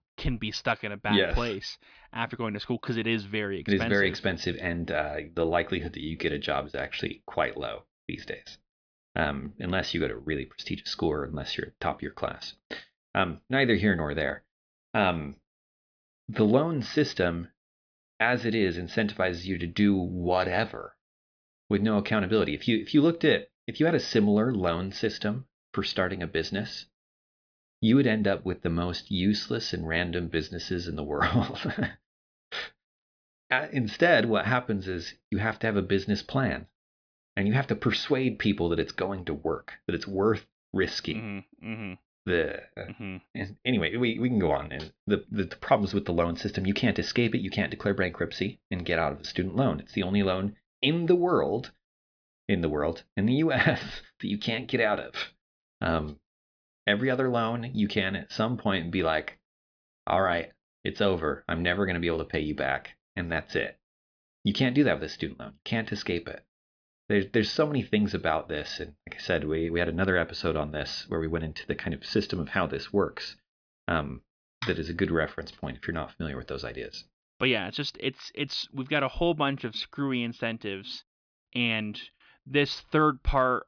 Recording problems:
high frequencies cut off; noticeable; nothing above 5.5 kHz

